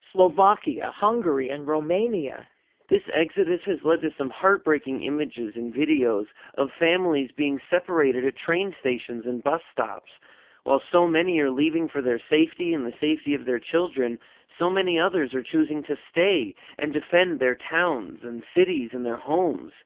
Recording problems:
phone-call audio; poor line; nothing above 3 kHz

